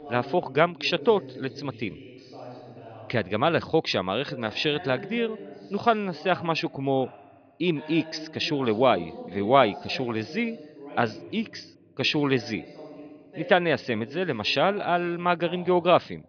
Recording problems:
high frequencies cut off; noticeable; nothing above 5.5 kHz
voice in the background; noticeable; throughout; 15 dB below the speech

